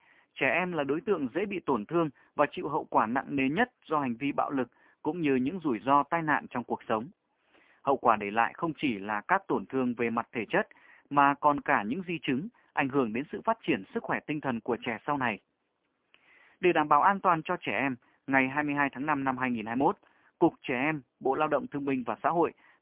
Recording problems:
phone-call audio; poor line

